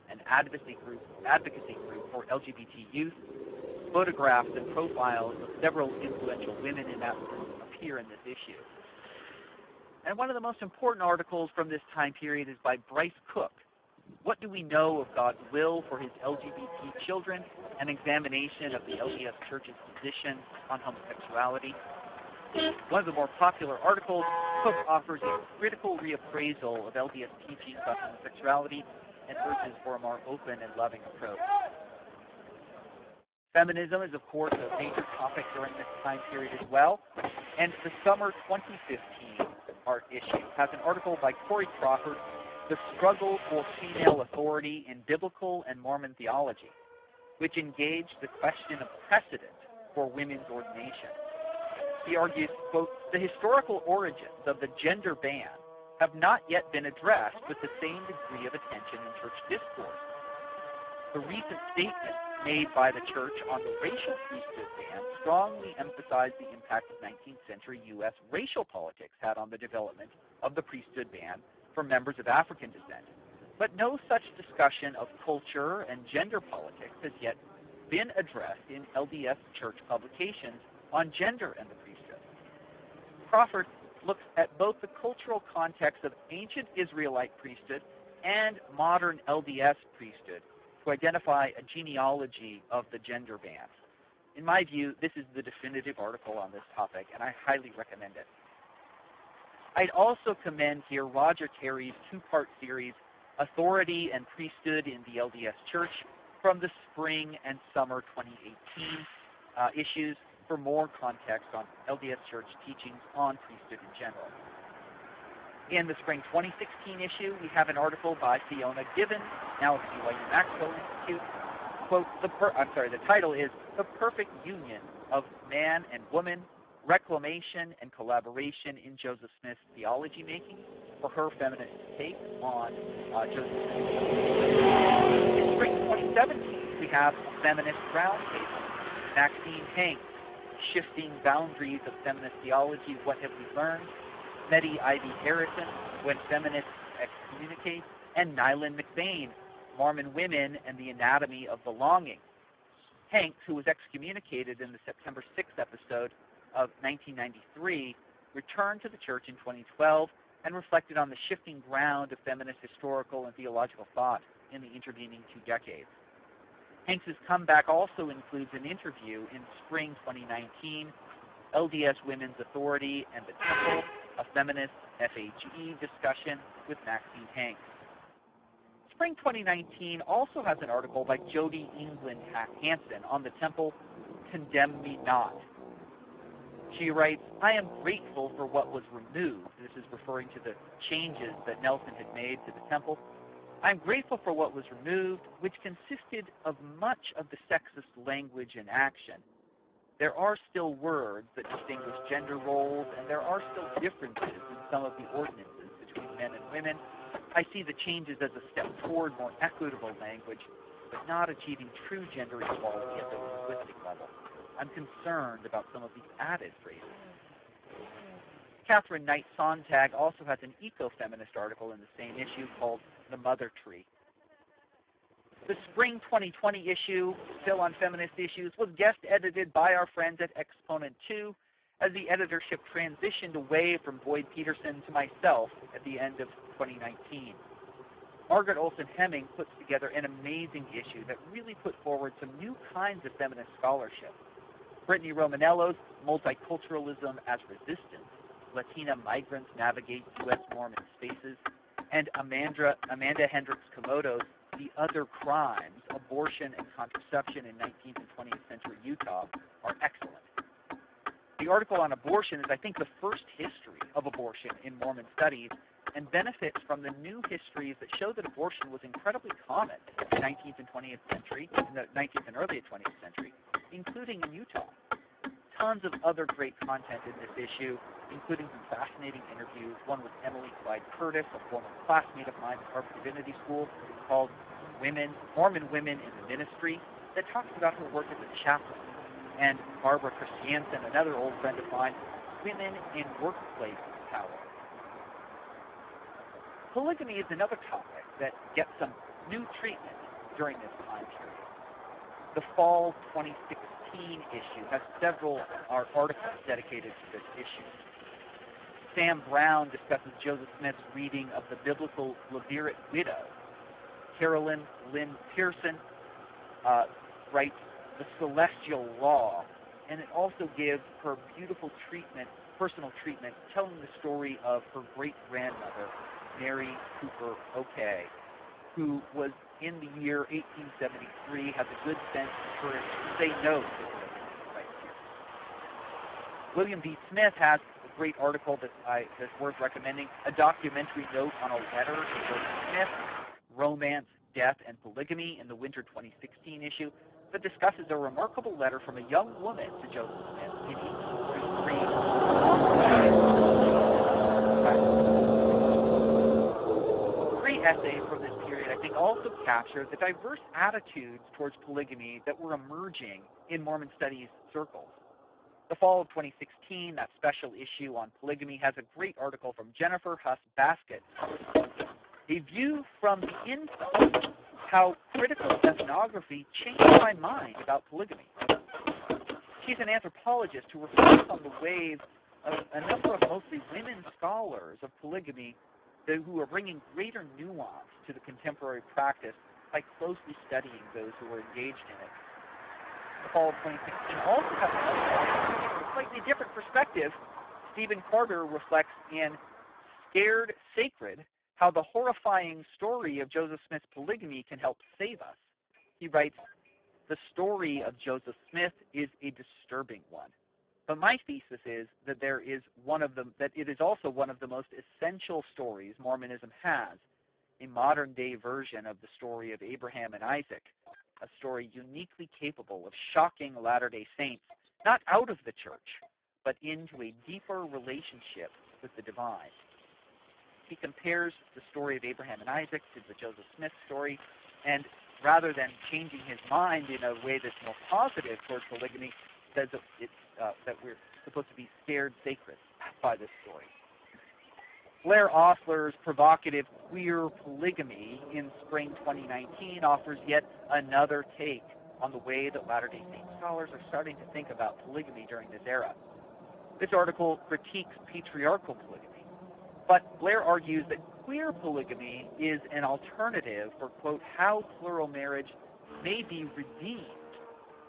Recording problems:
phone-call audio; poor line
traffic noise; loud; throughout; 2 dB below the speech

